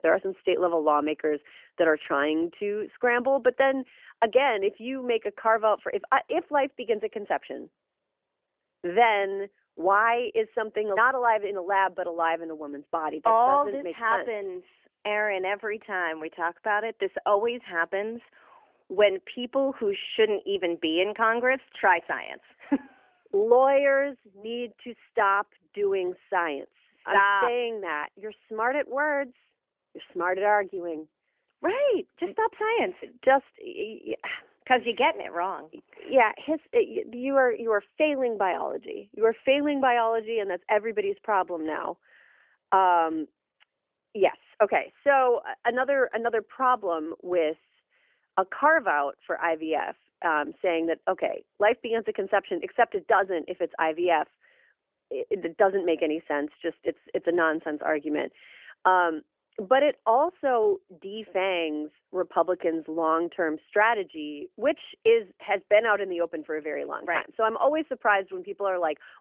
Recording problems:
phone-call audio; nothing above 3 kHz

